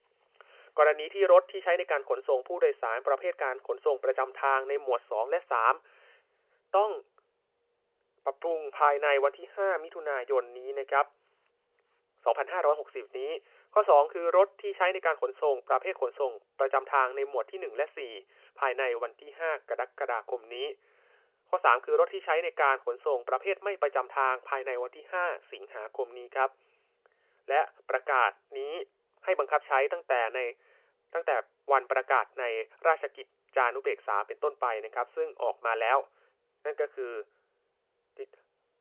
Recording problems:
phone-call audio

